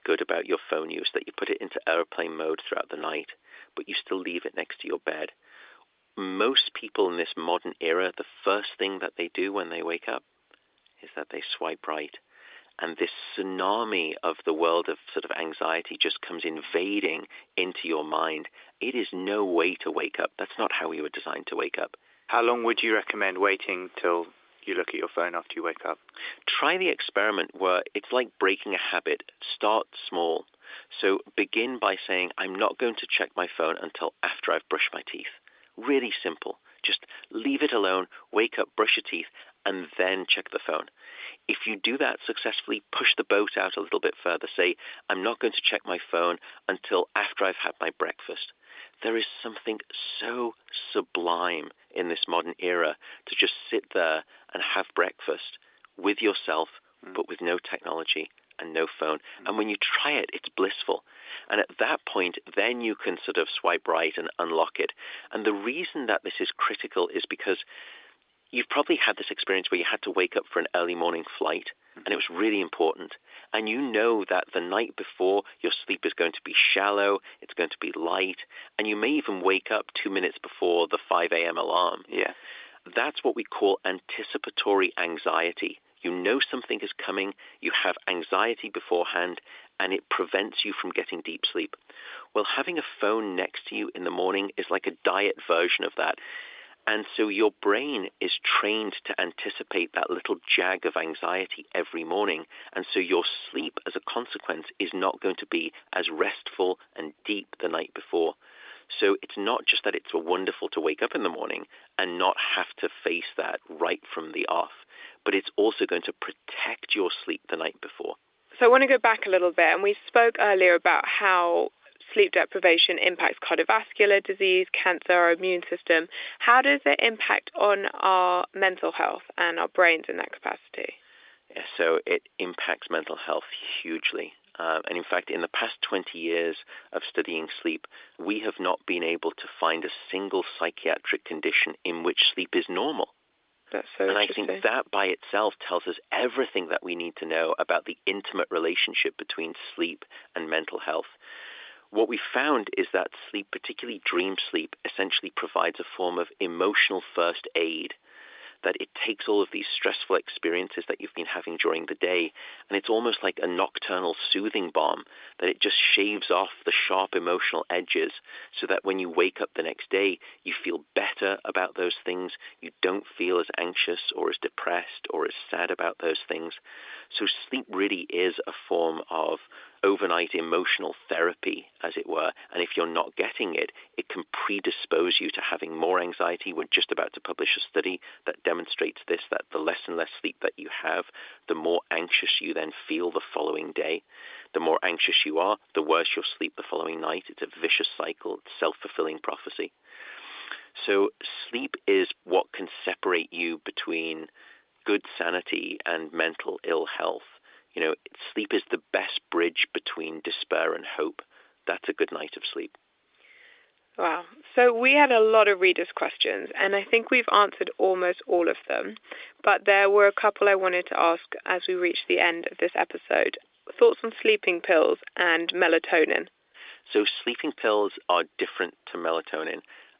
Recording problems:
phone-call audio

